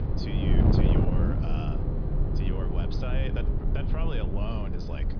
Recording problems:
high frequencies cut off; noticeable; nothing above 5.5 kHz
traffic noise; very loud; throughout; 4 dB above the speech
wind noise on the microphone; heavy; 2 dB above the speech
low rumble; faint; throughout; 20 dB below the speech
voice in the background; very faint; throughout; 30 dB below the speech

